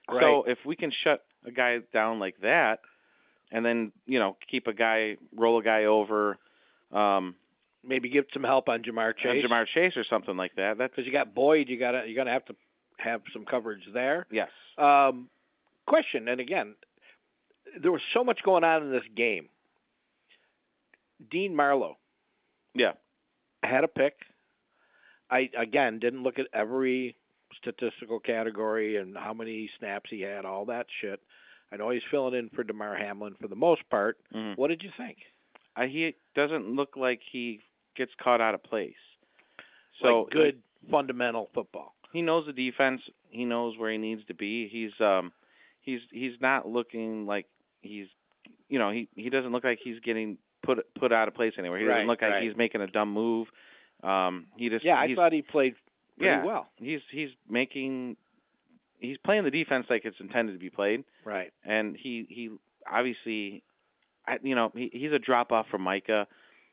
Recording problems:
phone-call audio; nothing above 3 kHz

